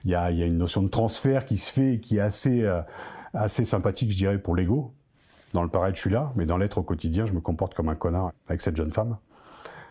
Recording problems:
high frequencies cut off; severe; nothing above 4 kHz
squashed, flat; somewhat

